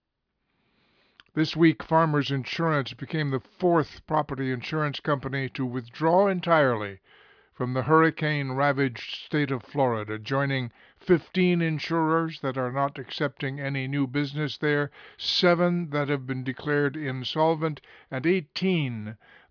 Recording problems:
high frequencies cut off; noticeable; nothing above 5.5 kHz

